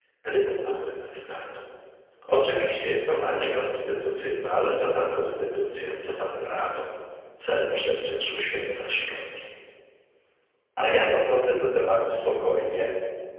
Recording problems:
phone-call audio; poor line; nothing above 3.5 kHz
off-mic speech; far
room echo; noticeable; dies away in 1.4 s

